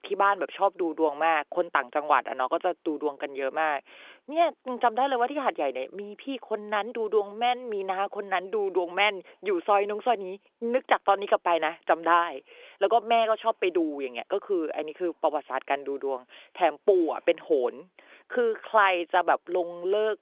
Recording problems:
phone-call audio; nothing above 3.5 kHz

